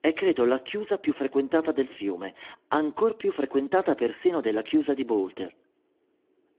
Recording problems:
phone-call audio

